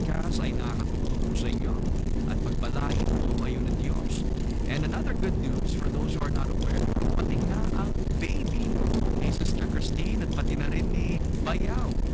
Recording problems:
distortion; heavy; 34% of the sound clipped
high frequencies cut off; noticeable; nothing above 8 kHz
wind noise on the microphone; heavy; 1 dB above the speech

